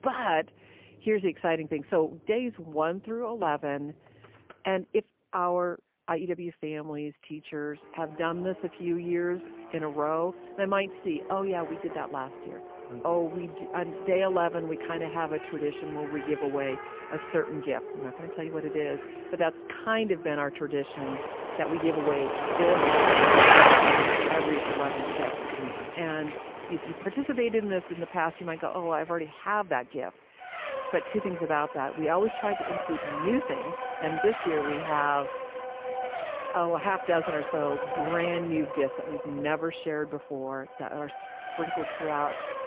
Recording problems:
phone-call audio; poor line
traffic noise; very loud; throughout; 3 dB above the speech

